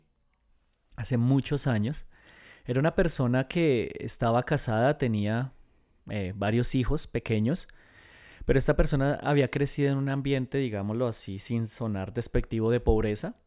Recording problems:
high frequencies cut off; severe; nothing above 4 kHz

